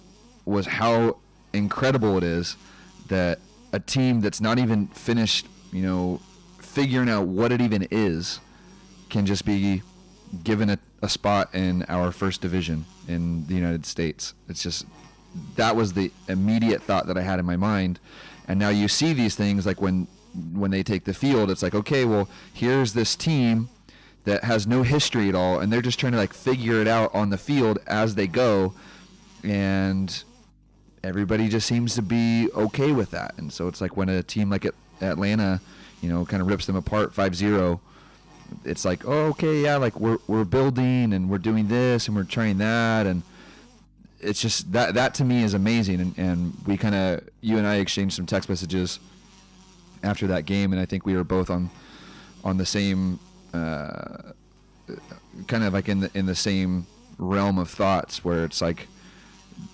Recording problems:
high frequencies cut off; noticeable; nothing above 8 kHz
distortion; slight; 7% of the sound clipped
electrical hum; faint; throughout; 50 Hz, 25 dB below the speech

